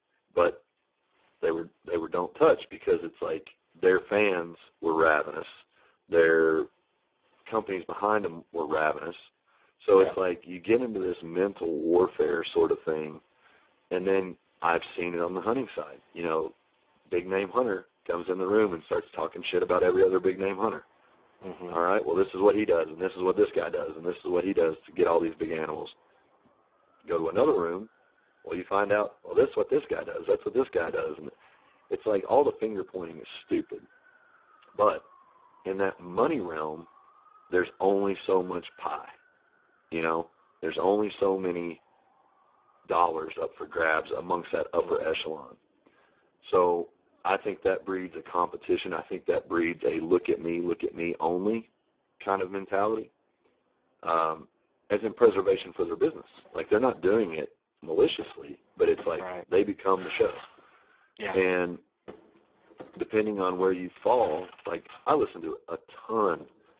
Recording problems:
phone-call audio; poor line
traffic noise; faint; throughout; 30 dB below the speech

